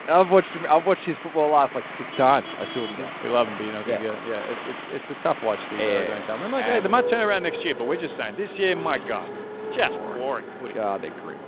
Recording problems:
phone-call audio
traffic noise; loud; throughout; 10 dB below the speech

